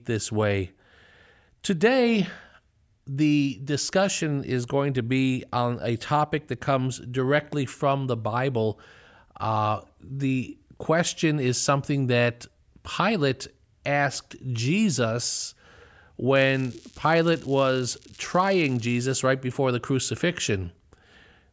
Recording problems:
high frequencies cut off; noticeable; nothing above 8 kHz
crackling; faint; from 16 to 19 s; 25 dB below the speech

